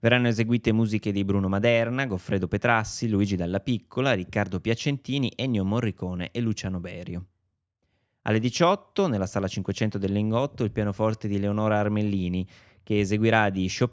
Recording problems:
high frequencies cut off; noticeable; nothing above 8 kHz

